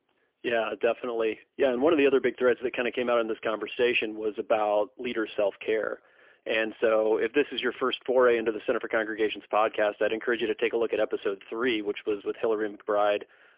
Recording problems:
phone-call audio; poor line; nothing above 3.5 kHz

